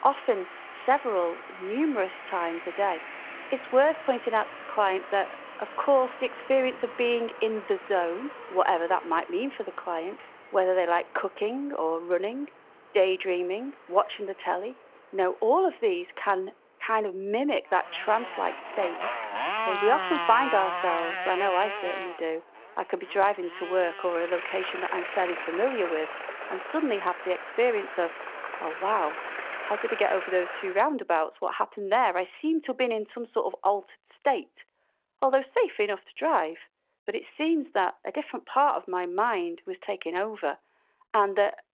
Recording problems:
phone-call audio
traffic noise; loud; until 31 s; 8 dB below the speech

